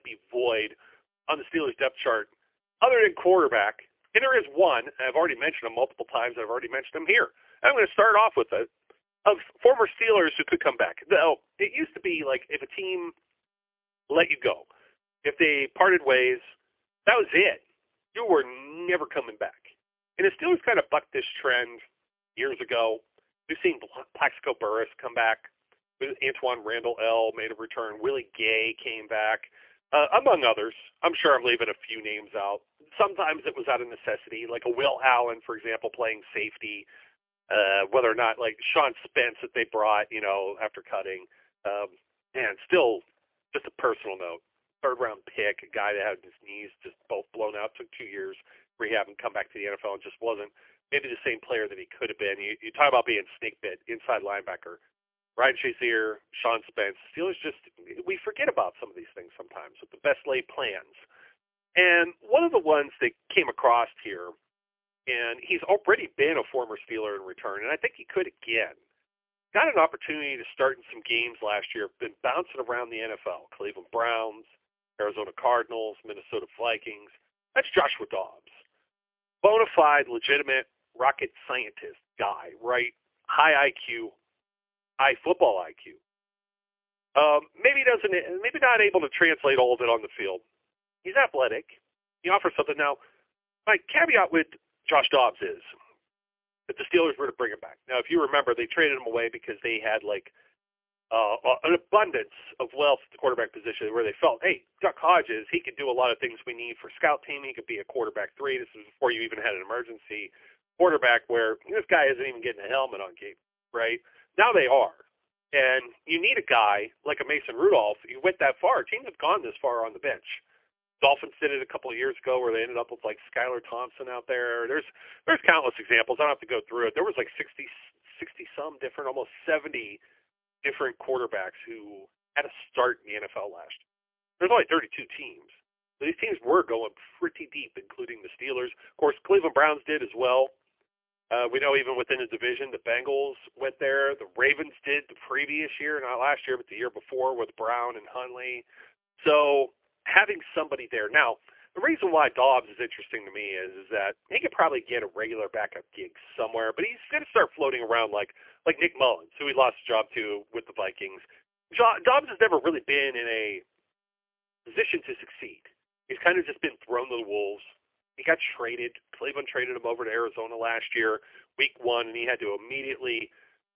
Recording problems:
phone-call audio; poor line; nothing above 3 kHz

